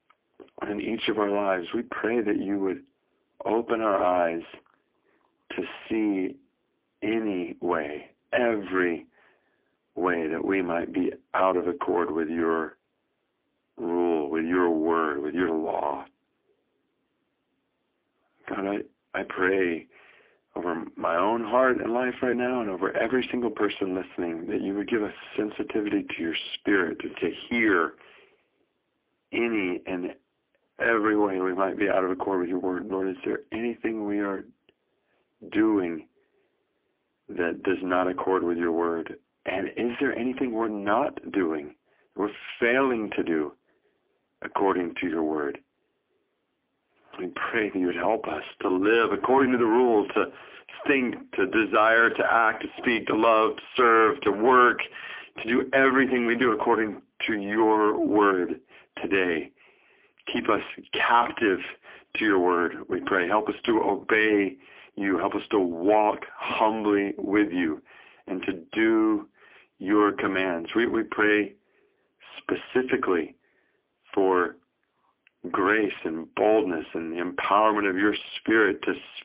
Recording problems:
phone-call audio; poor line; nothing above 3.5 kHz
distortion; slight; 15 dB below the speech

